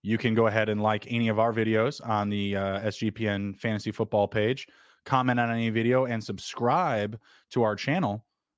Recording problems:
high frequencies cut off; noticeable; nothing above 8 kHz

